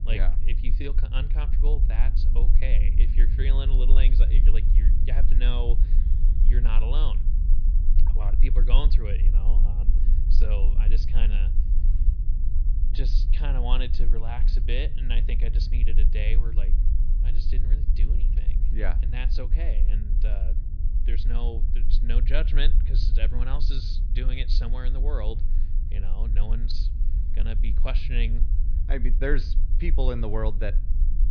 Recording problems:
high frequencies cut off; noticeable; nothing above 5.5 kHz
low rumble; loud; throughout; 10 dB below the speech

